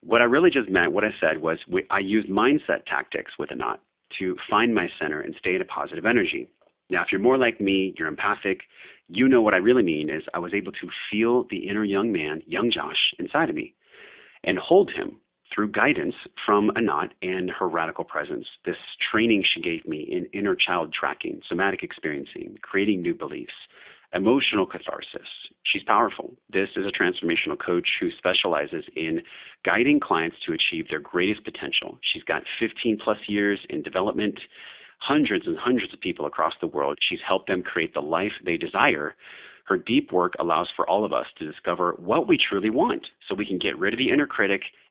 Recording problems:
phone-call audio; nothing above 3.5 kHz

